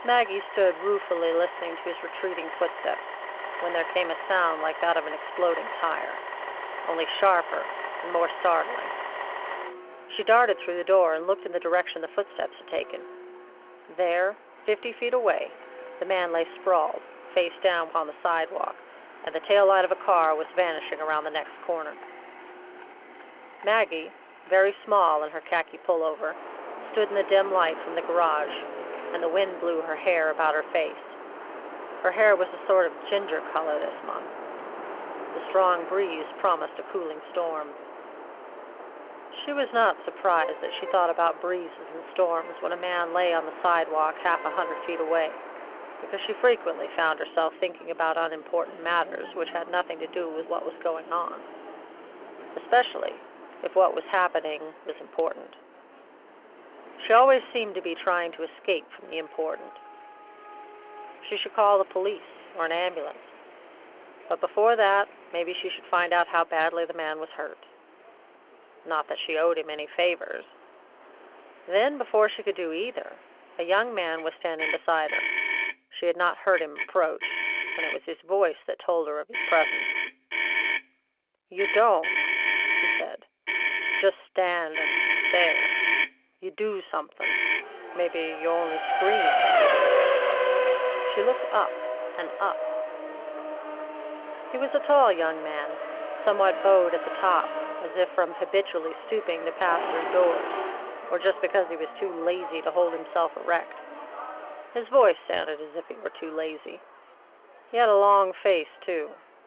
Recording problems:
phone-call audio
traffic noise; loud; throughout; 4 dB below the speech

